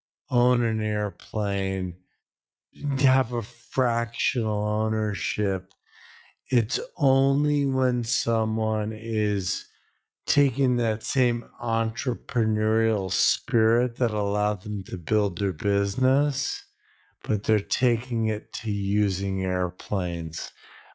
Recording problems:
wrong speed, natural pitch; too slow; 0.5 times normal speed
high frequencies cut off; noticeable; nothing above 8 kHz

